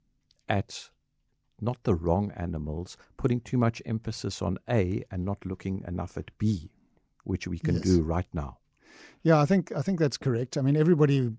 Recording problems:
high frequencies cut off; noticeable; nothing above 8 kHz

